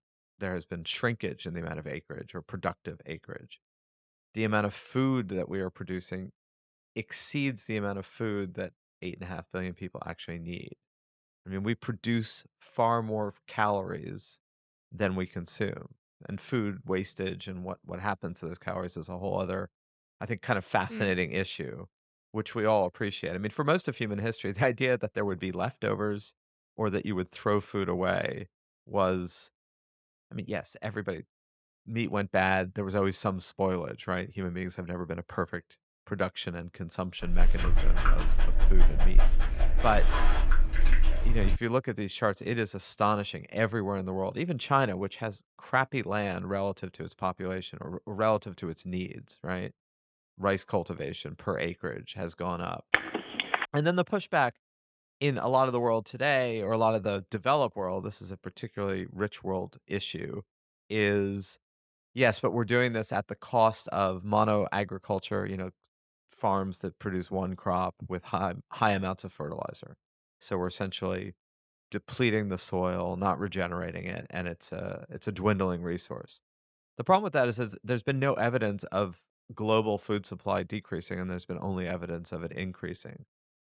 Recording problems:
high frequencies cut off; severe; nothing above 4 kHz
dog barking; loud; from 37 to 42 s; peak 4 dB above the speech
phone ringing; loud; at 53 s; peak 4 dB above the speech

